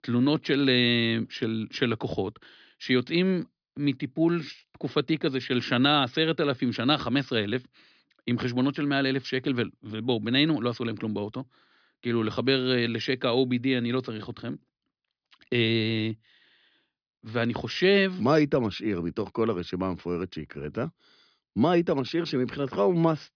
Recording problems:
high frequencies cut off; noticeable; nothing above 5.5 kHz

